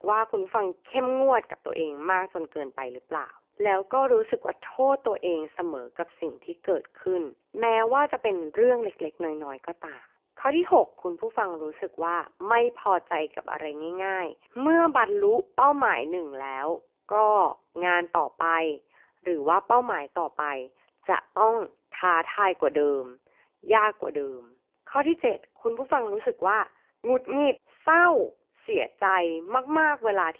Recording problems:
phone-call audio; poor line; nothing above 3 kHz

